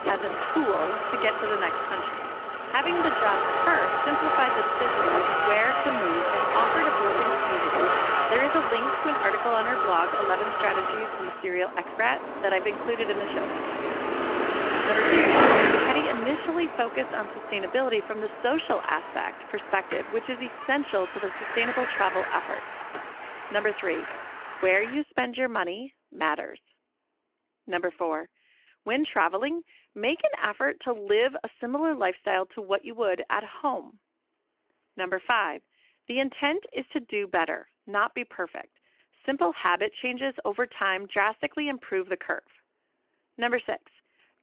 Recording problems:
phone-call audio
traffic noise; very loud; throughout; 2 dB above the speech

